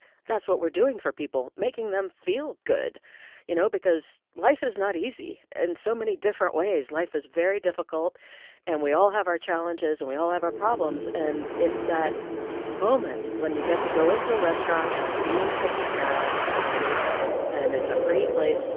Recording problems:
phone-call audio; poor line; nothing above 3 kHz
wind in the background; loud; from 10 s on; 1 dB below the speech

